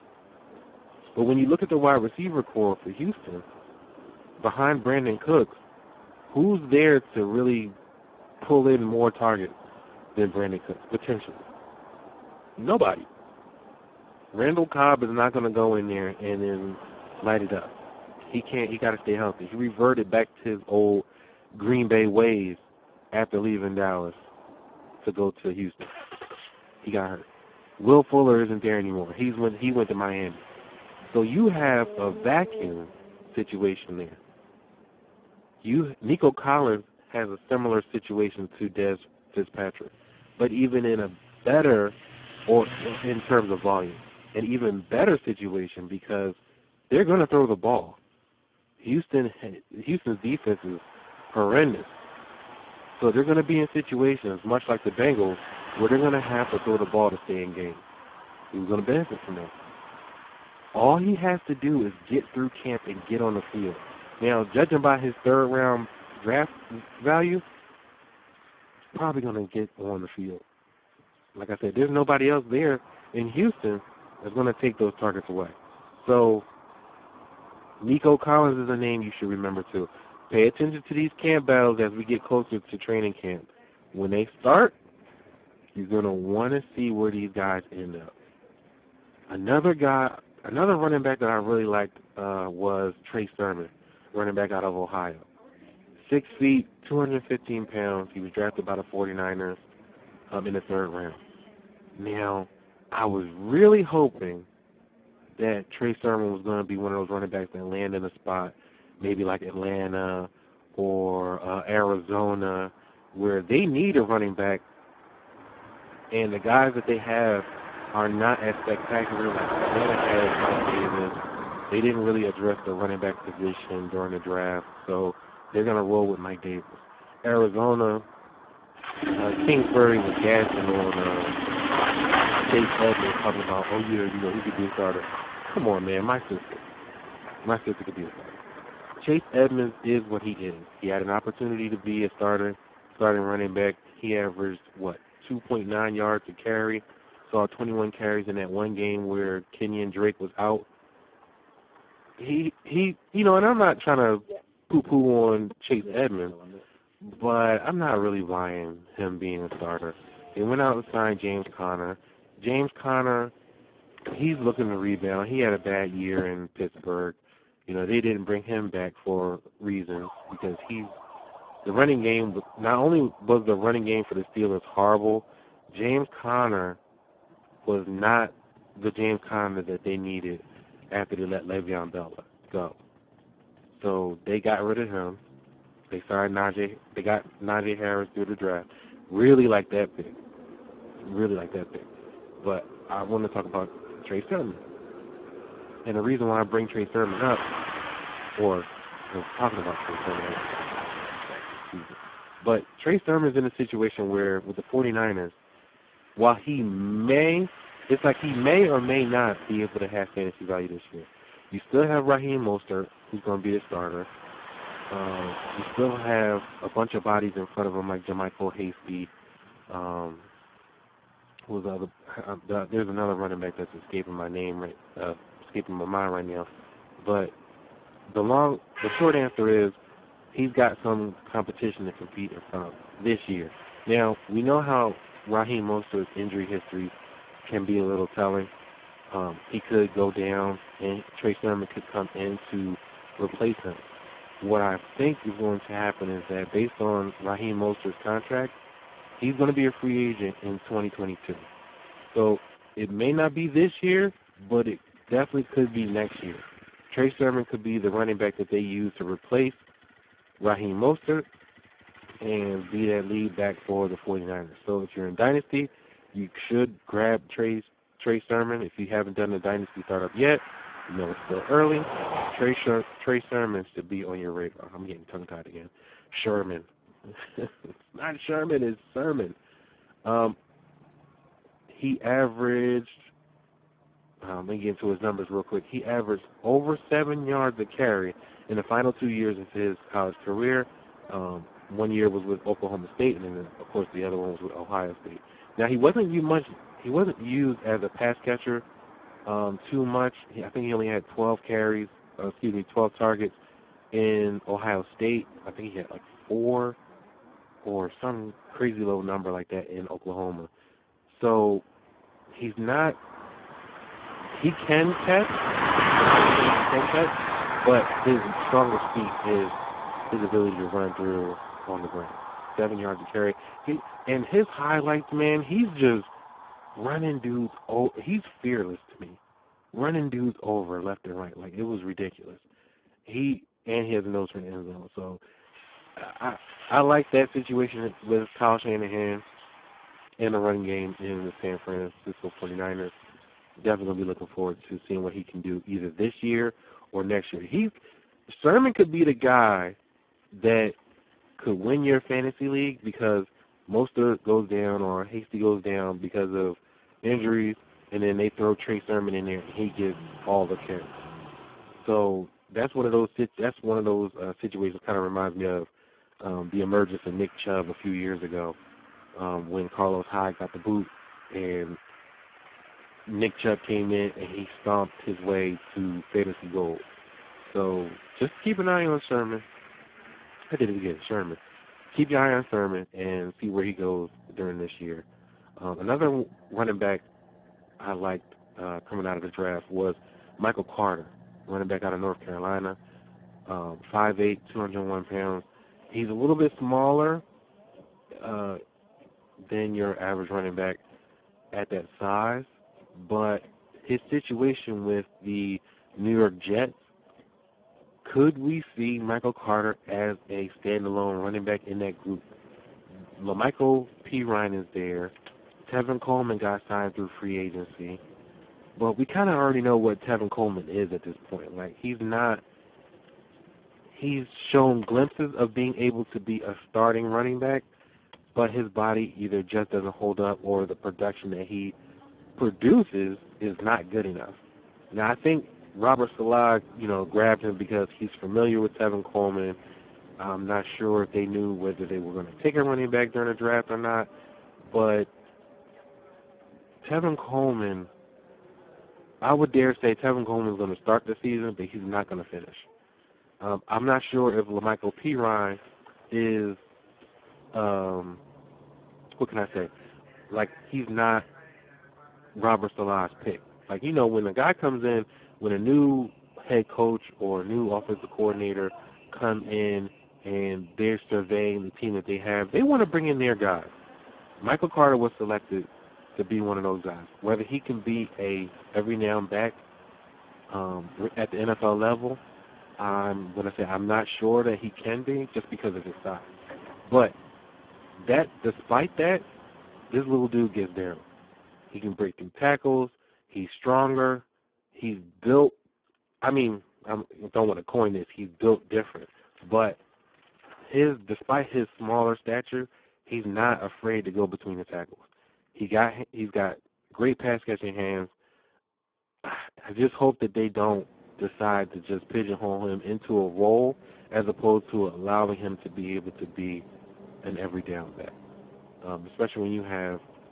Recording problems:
phone-call audio; poor line
traffic noise; loud; throughout; 9 dB below the speech

